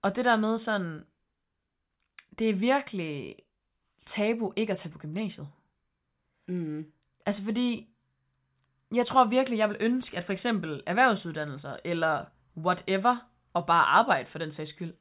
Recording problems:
high frequencies cut off; severe; nothing above 4 kHz

